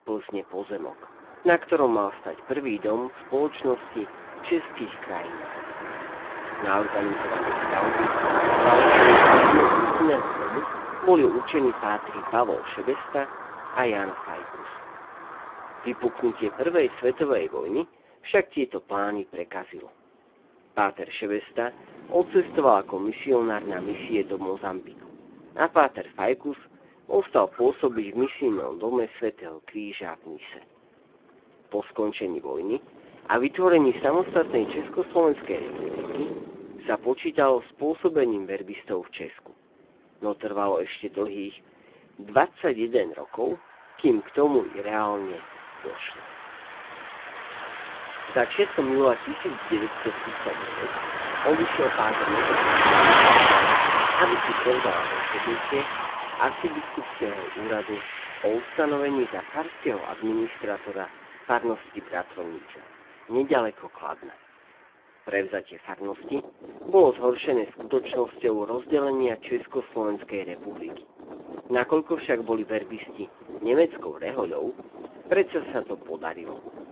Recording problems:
phone-call audio; poor line
traffic noise; very loud; throughout; 2 dB above the speech

